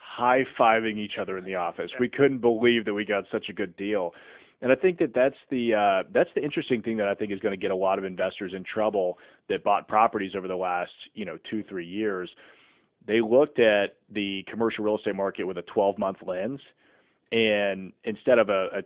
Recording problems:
phone-call audio; nothing above 3.5 kHz

